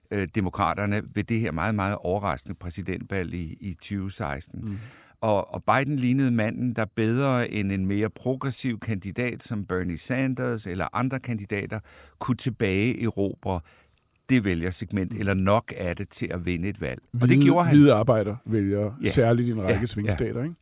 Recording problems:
high frequencies cut off; severe; nothing above 4 kHz

